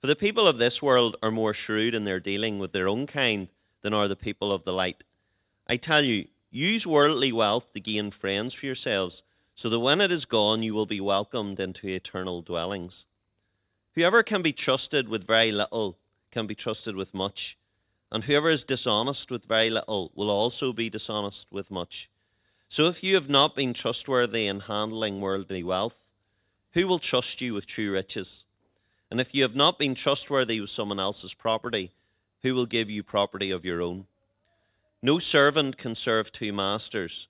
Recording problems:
high frequencies cut off; severe; nothing above 4 kHz

